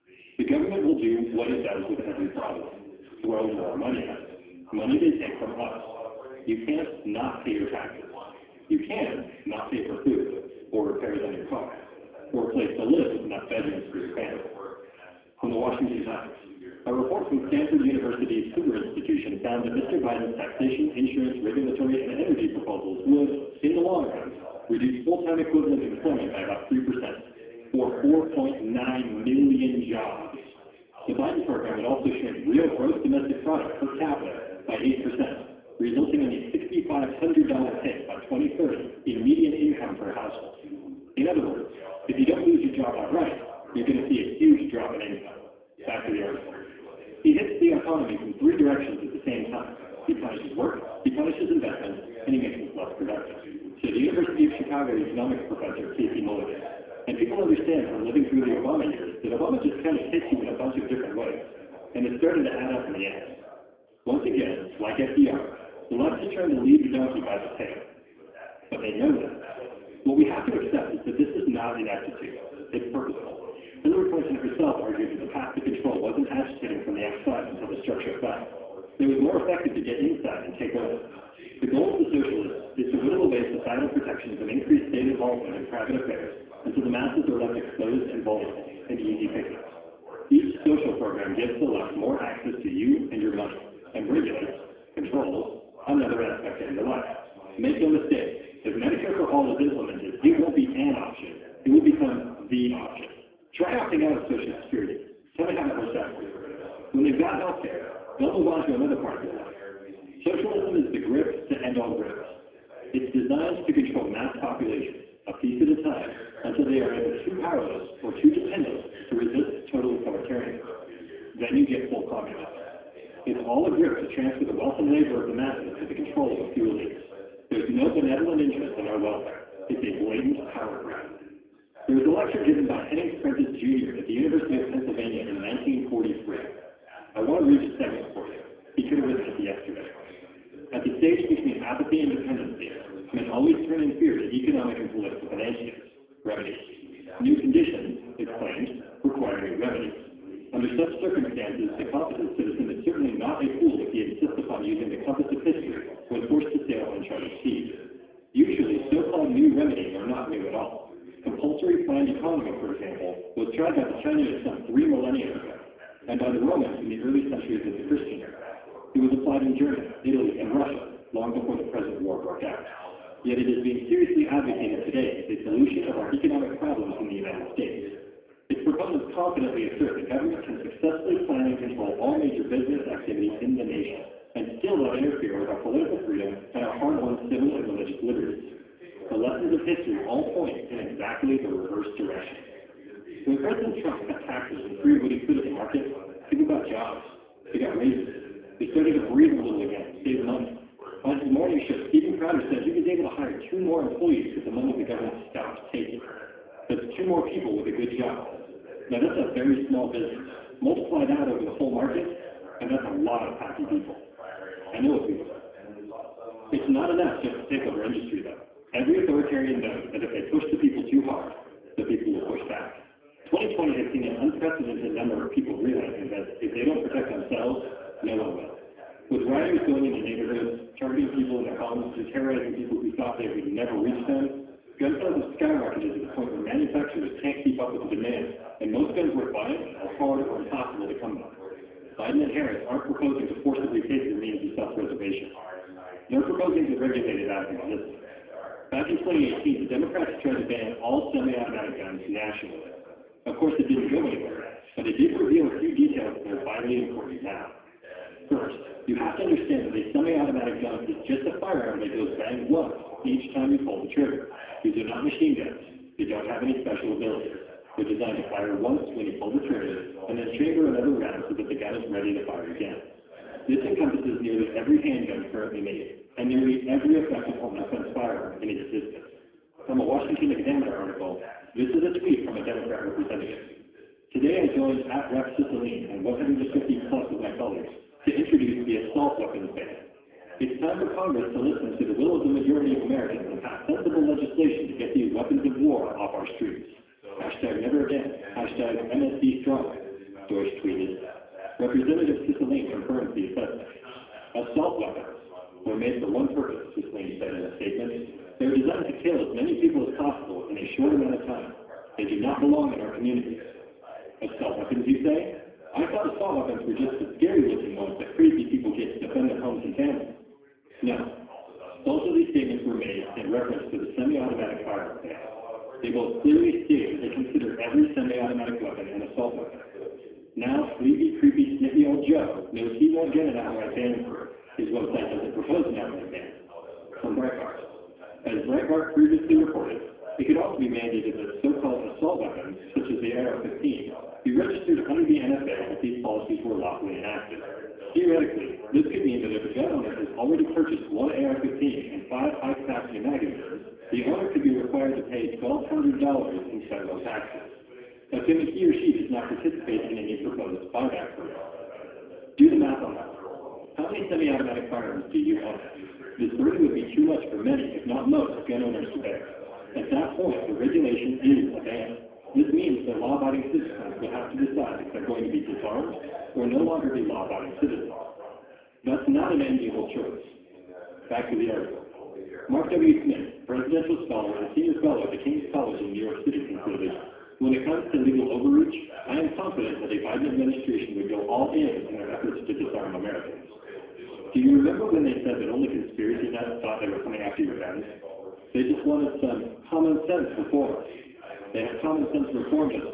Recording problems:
phone-call audio; poor line; nothing above 8 kHz
off-mic speech; far
room echo; noticeable; dies away in 0.7 s
background chatter; noticeable; throughout; 2 voices, 15 dB below the speech

